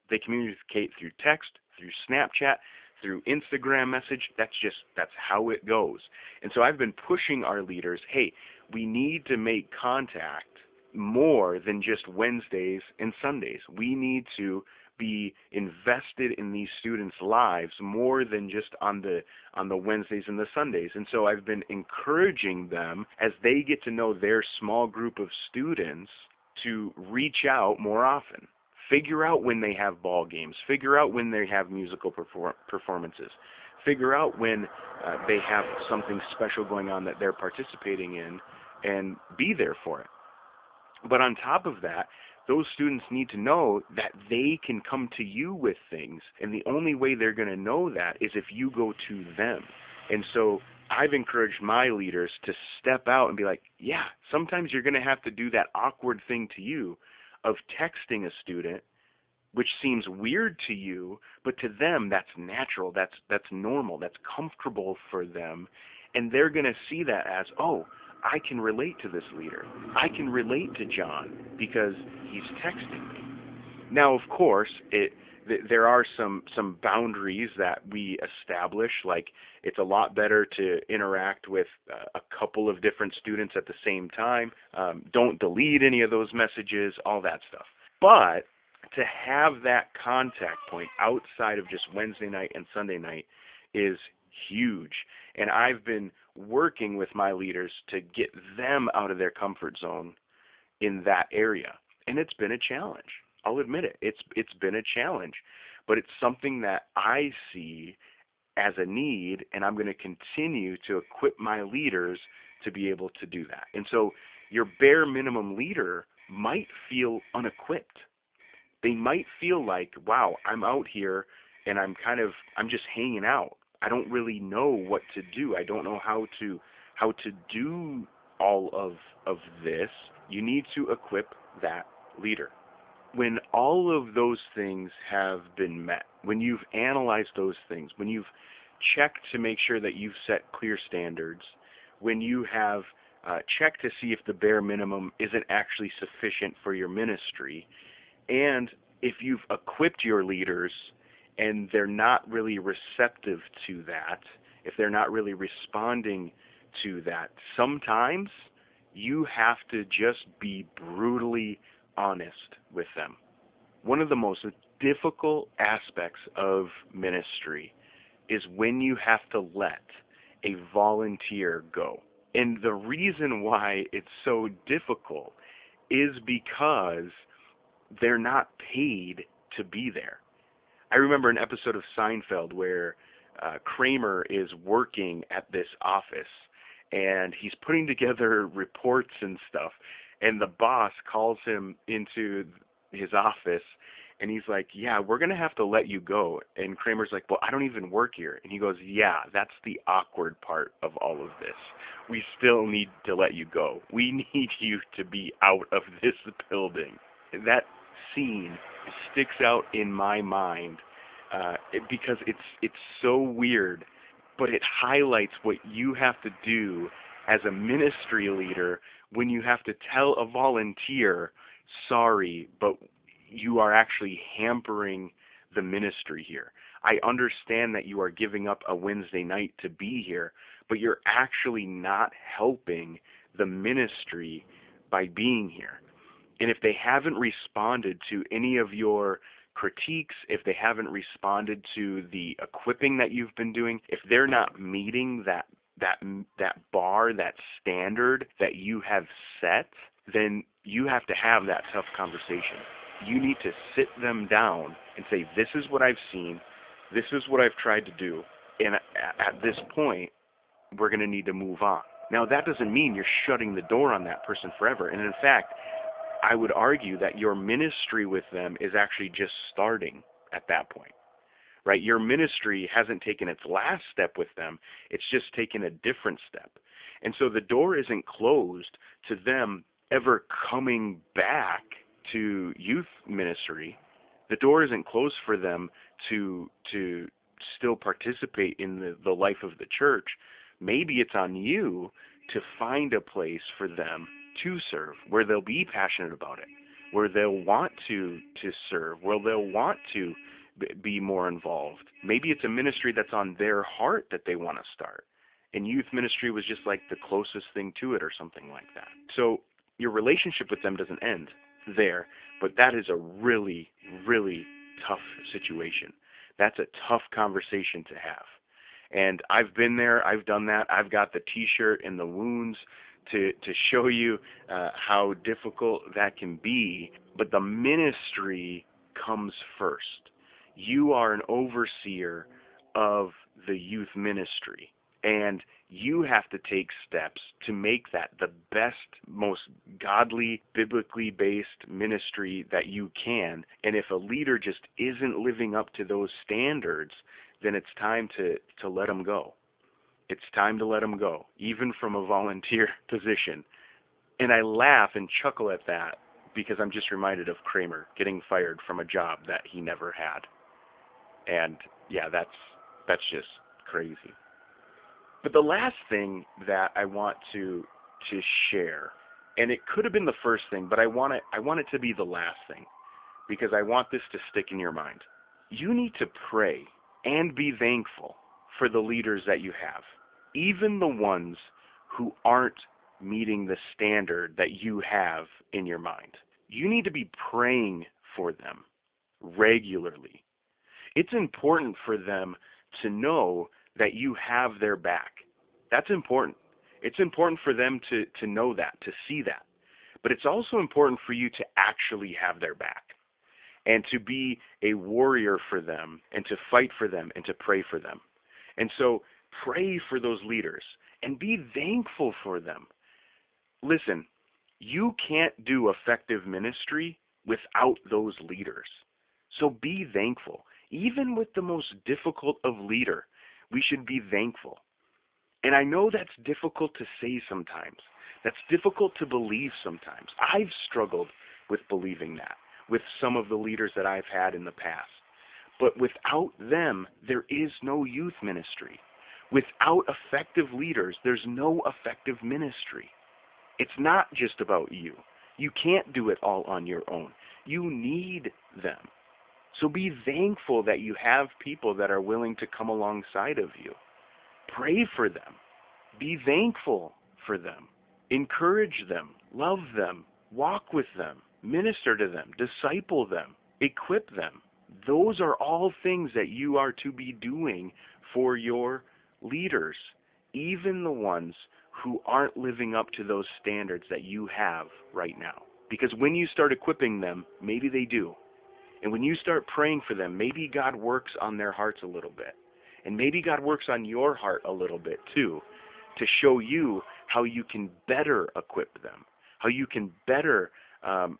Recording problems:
phone-call audio
traffic noise; faint; throughout; 20 dB below the speech

